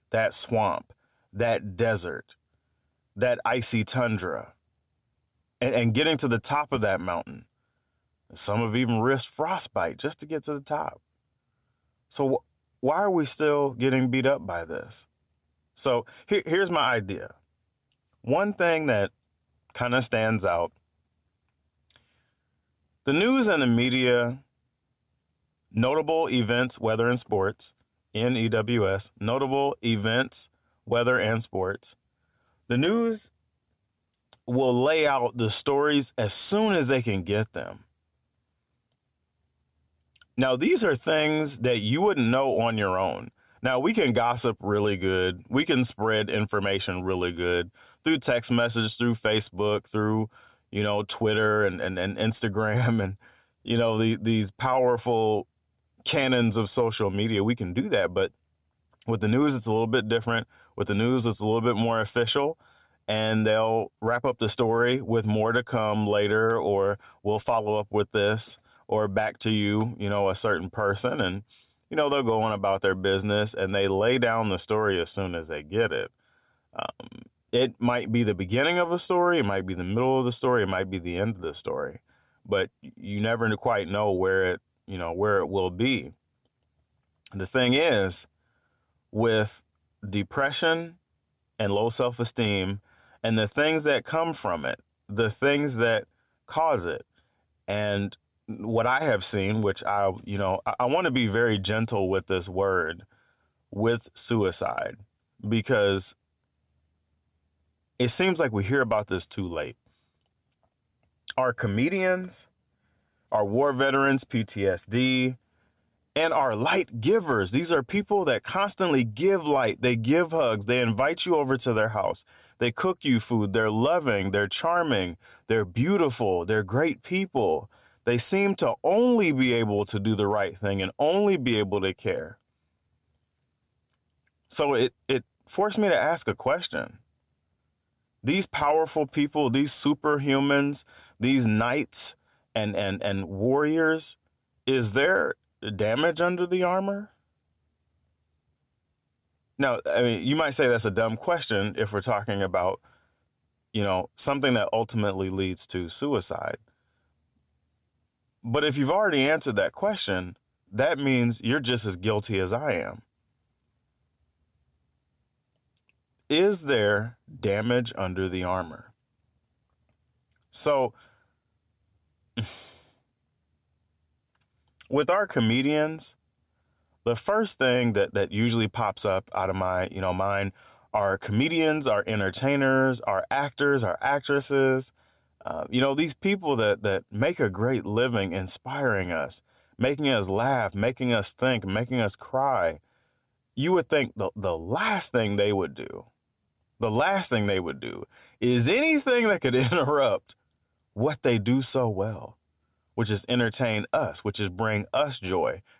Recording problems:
high frequencies cut off; severe; nothing above 4 kHz

